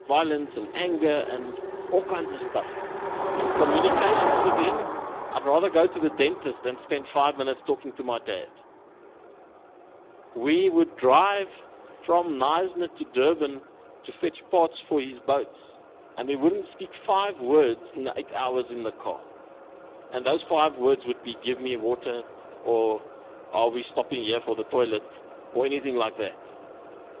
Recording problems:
phone-call audio; poor line
traffic noise; loud; throughout; 3 dB below the speech

